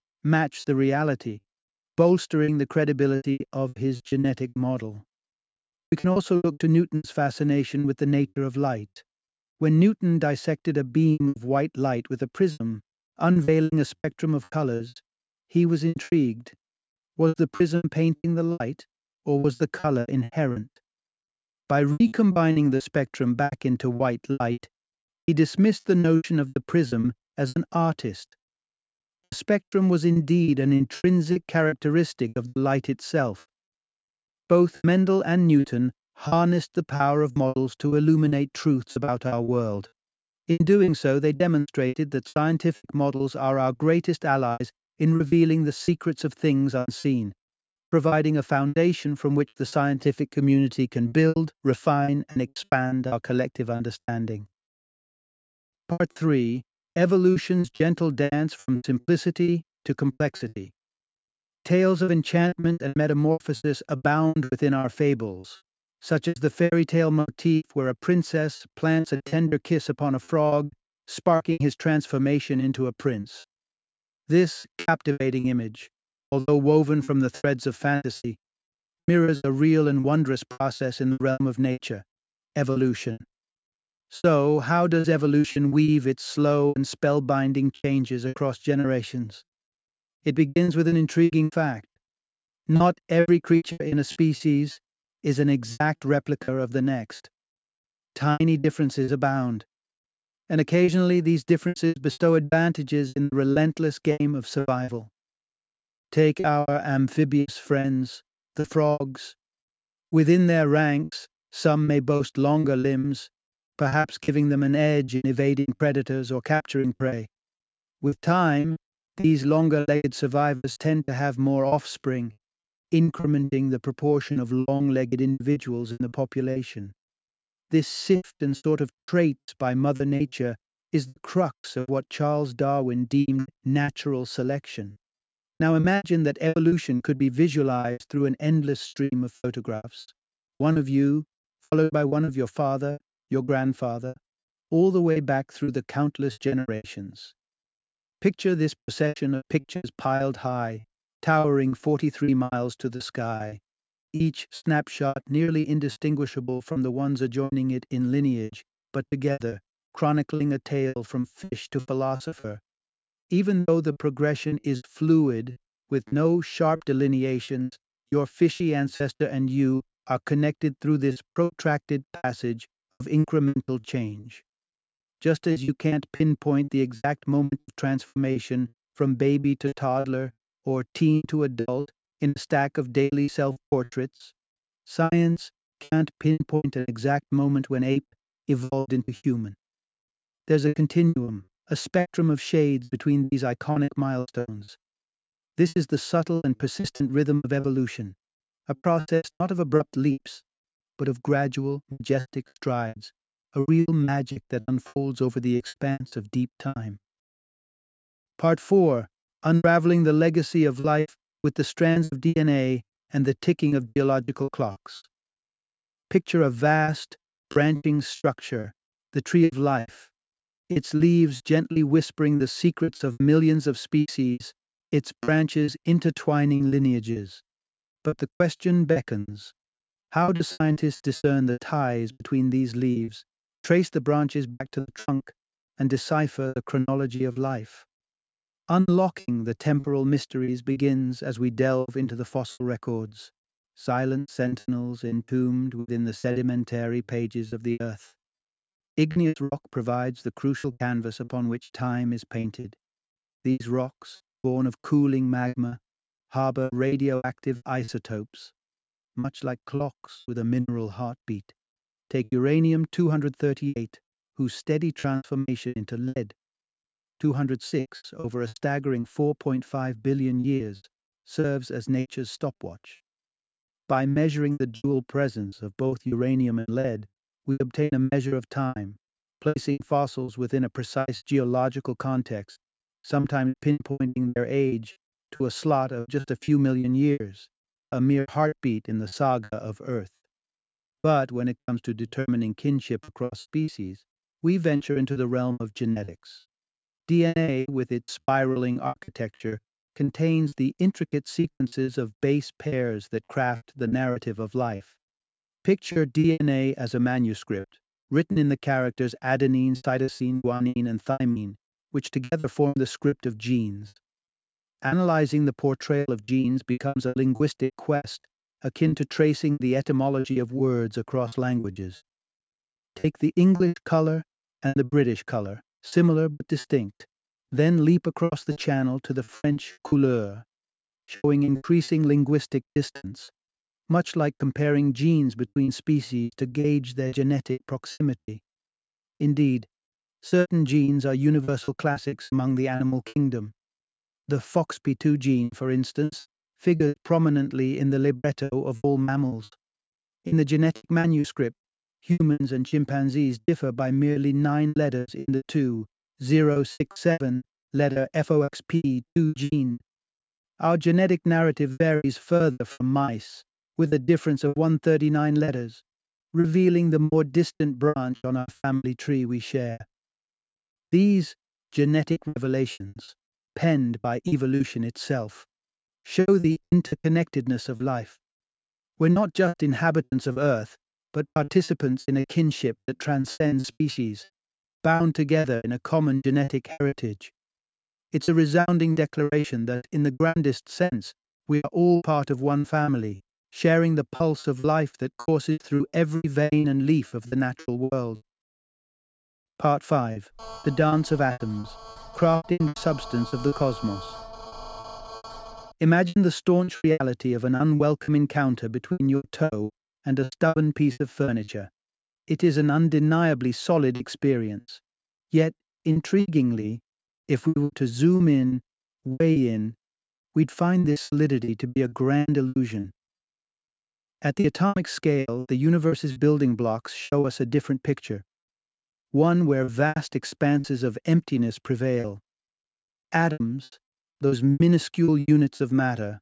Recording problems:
high frequencies cut off; noticeable; nothing above 8 kHz
choppy; very; 15% of the speech affected
phone ringing; faint; from 6:40 to 6:46; peak 15 dB below the speech

